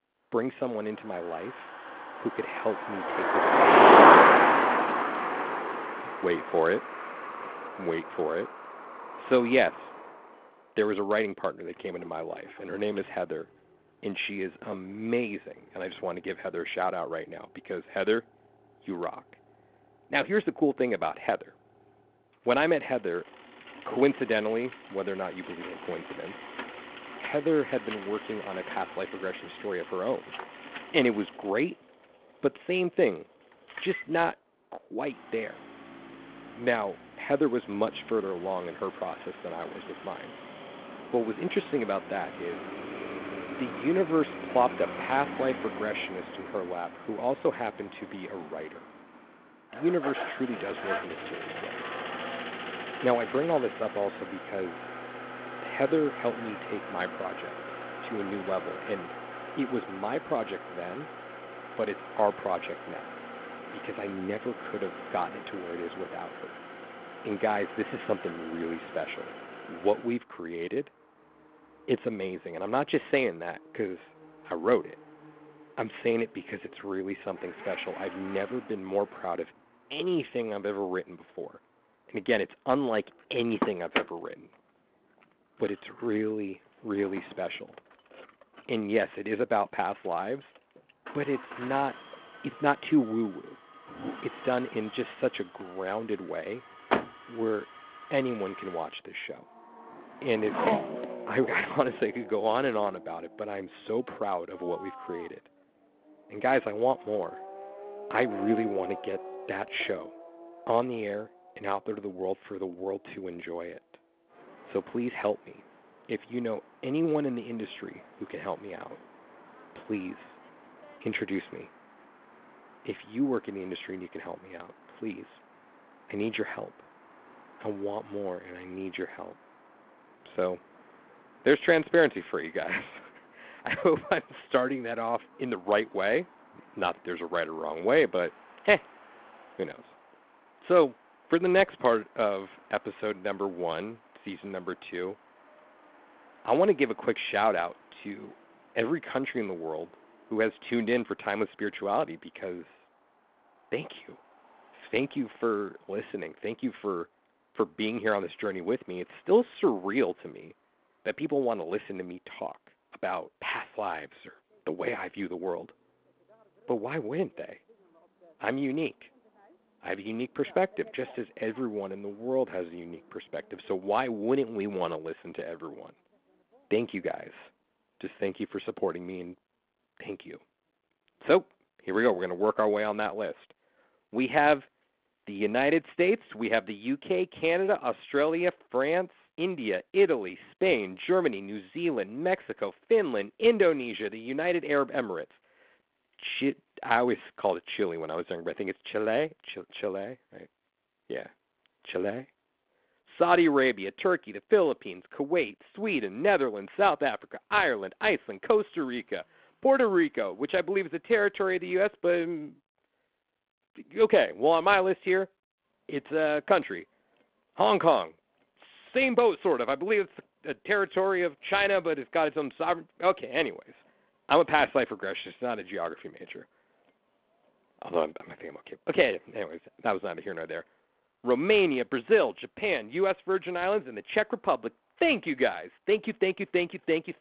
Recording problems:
phone-call audio; nothing above 3.5 kHz
traffic noise; loud; throughout; 1 dB below the speech

